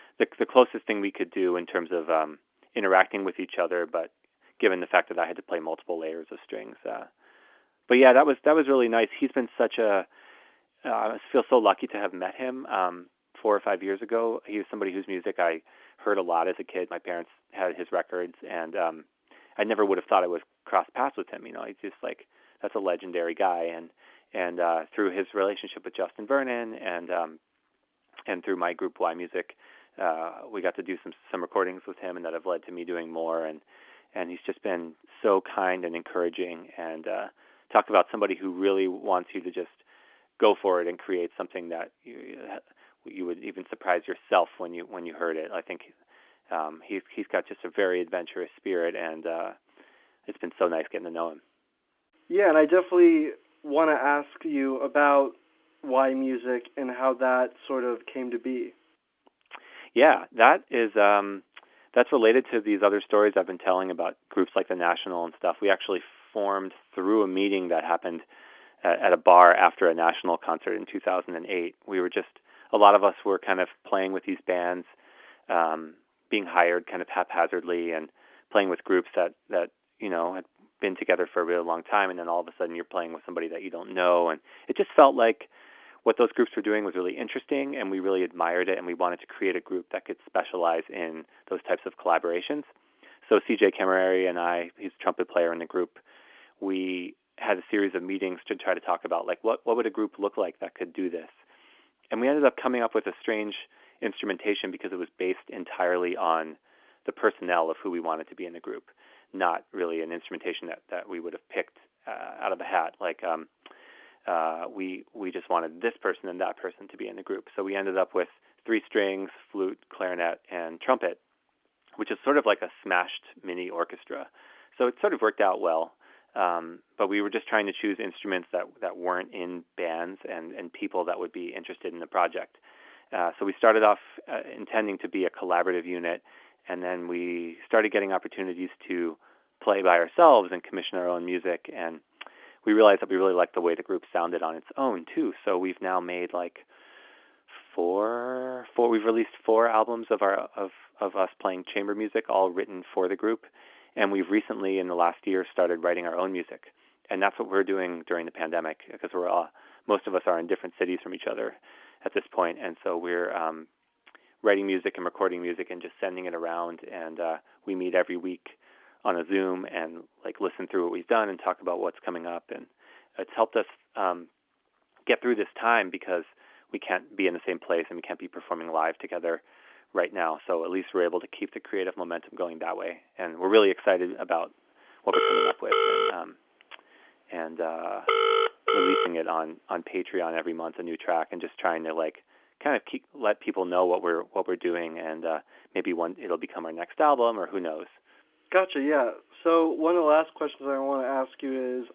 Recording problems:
phone-call audio; nothing above 3.5 kHz
phone ringing; loud; from 3:05 to 3:09; peak 5 dB above the speech

